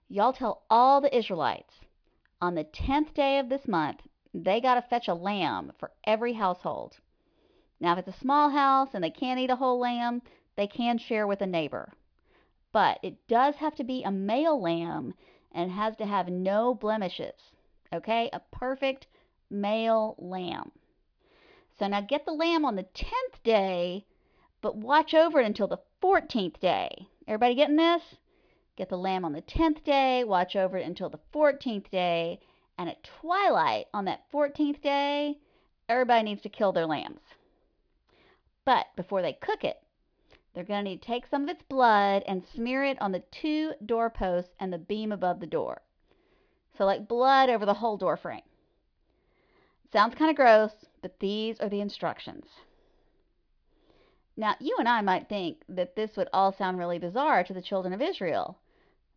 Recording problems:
high frequencies cut off; noticeable; nothing above 5.5 kHz

